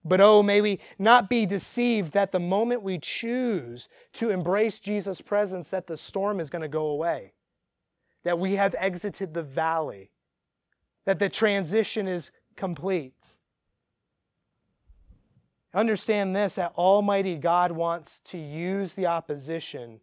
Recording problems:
high frequencies cut off; severe; nothing above 4 kHz

